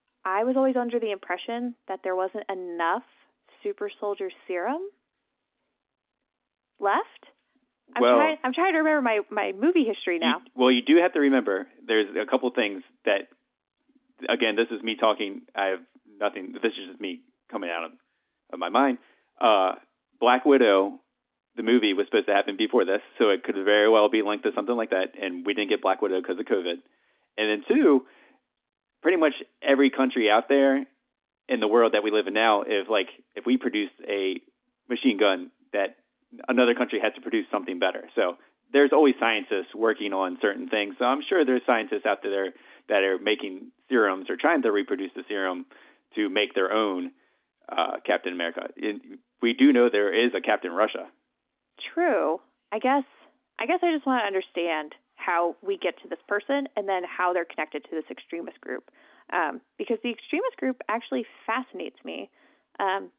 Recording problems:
phone-call audio; nothing above 3.5 kHz

